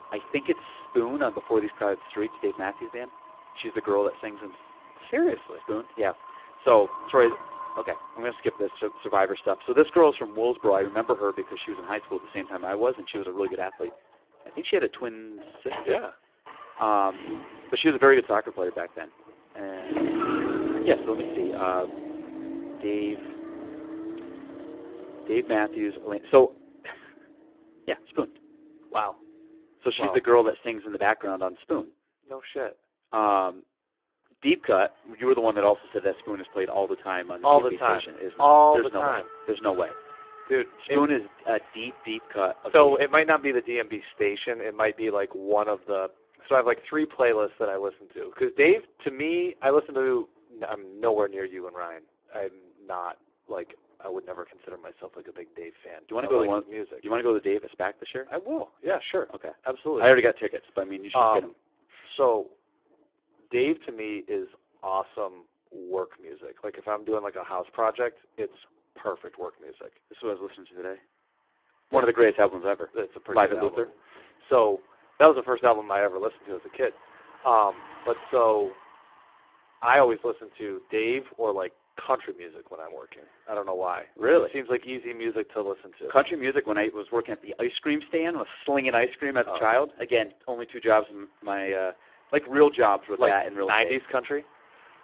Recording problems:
phone-call audio; poor line
traffic noise; noticeable; throughout; 15 dB below the speech

